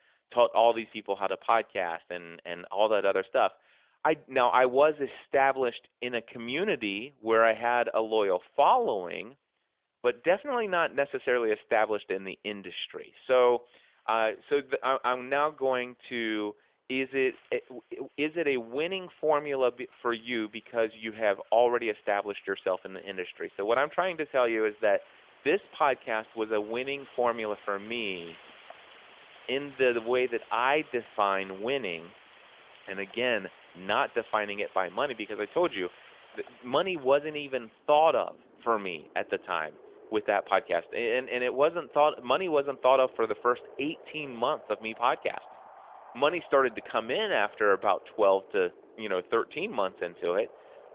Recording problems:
phone-call audio; nothing above 3.5 kHz
wind in the background; faint; throughout; 25 dB below the speech

